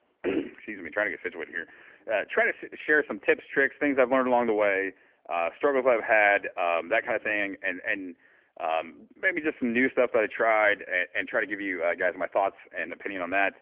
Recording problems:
phone-call audio

